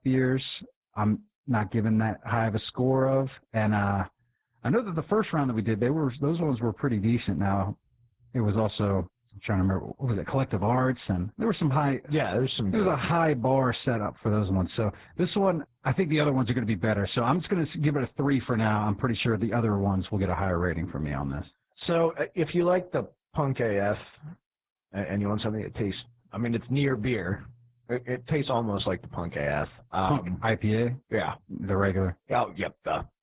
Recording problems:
garbled, watery; badly
high frequencies cut off; severe; nothing above 4 kHz

